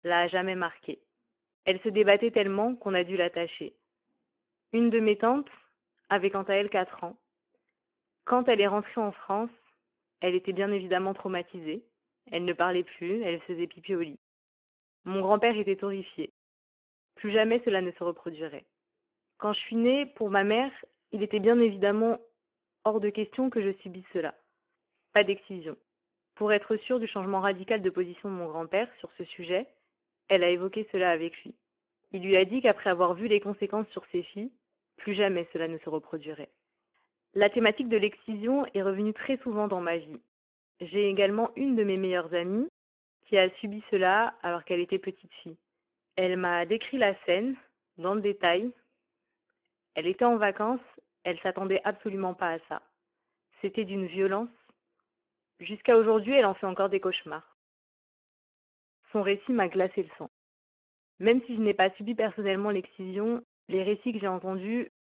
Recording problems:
phone-call audio

